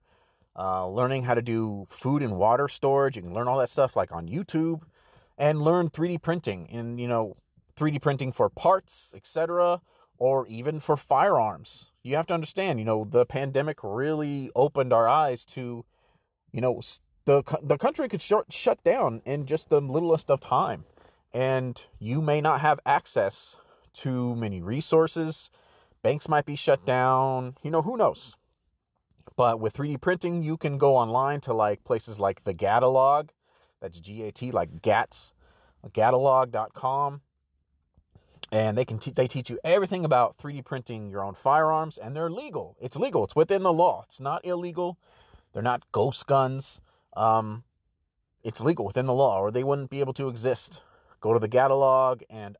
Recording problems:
high frequencies cut off; severe; nothing above 4 kHz

